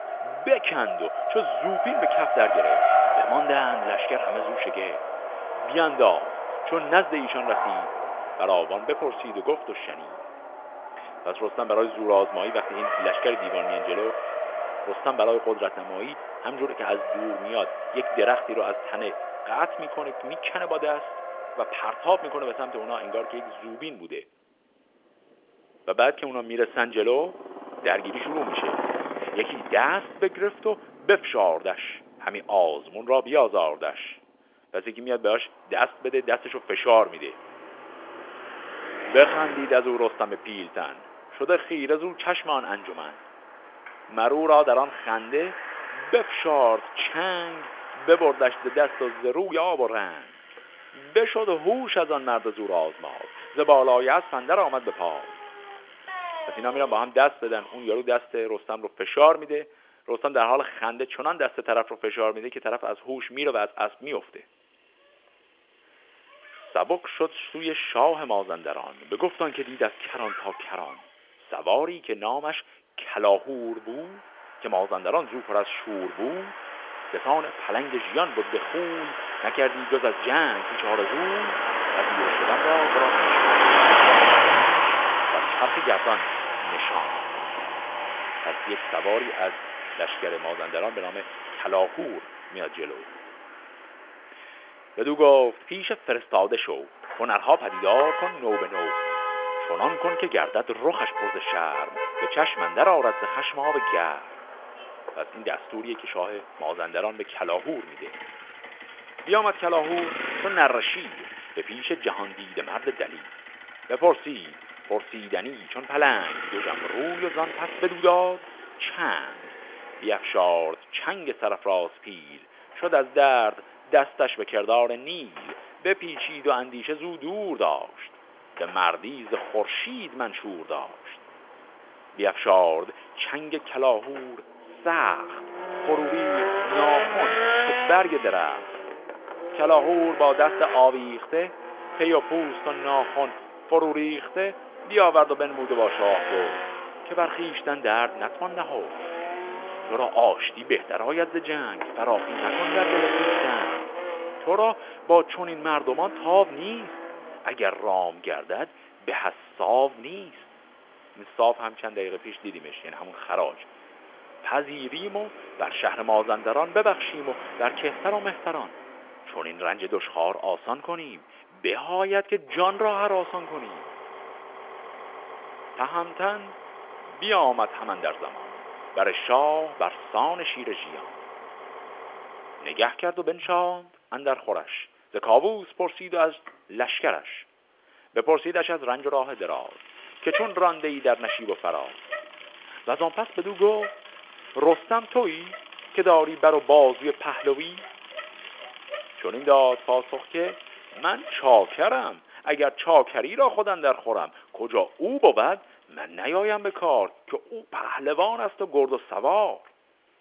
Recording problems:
phone-call audio; nothing above 3.5 kHz
traffic noise; loud; throughout; 3 dB below the speech

